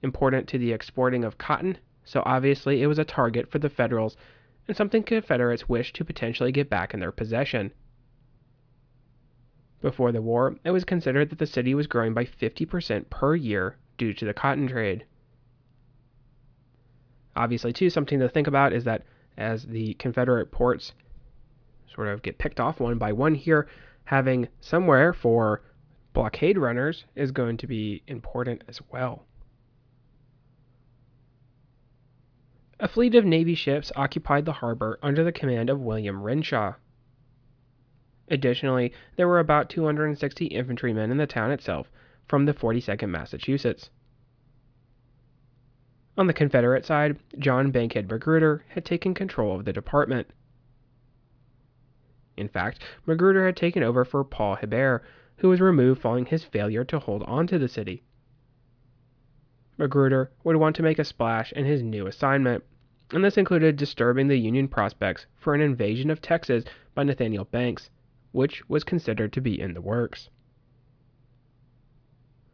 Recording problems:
high frequencies cut off; noticeable; nothing above 5.5 kHz

